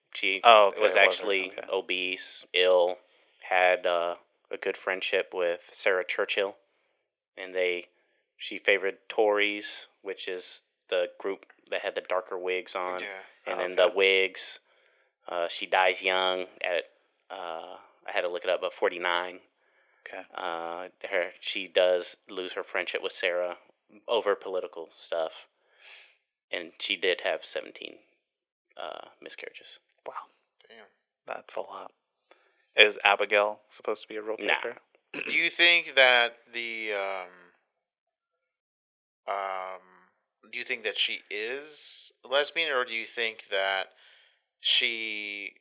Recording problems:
thin; very; fading below 450 Hz
high frequencies cut off; severe; nothing above 4 kHz

